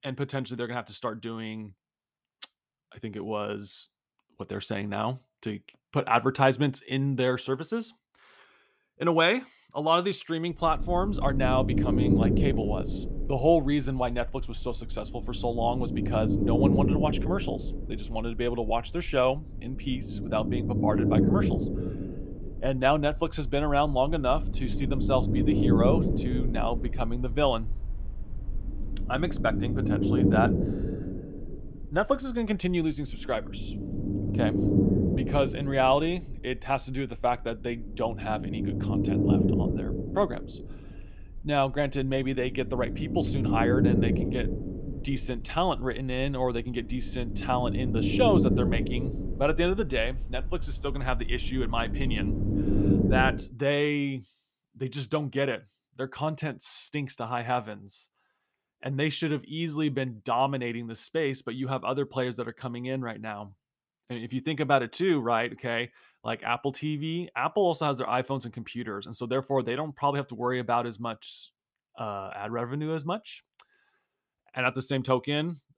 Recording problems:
high frequencies cut off; severe; nothing above 4 kHz
low rumble; loud; from 11 to 53 s; 4 dB below the speech

